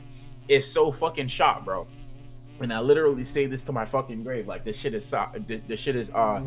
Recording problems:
high frequencies cut off; severe; nothing above 4 kHz
electrical hum; faint; throughout; 60 Hz, 25 dB below the speech

